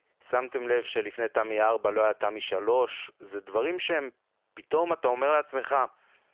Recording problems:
phone-call audio; nothing above 3 kHz

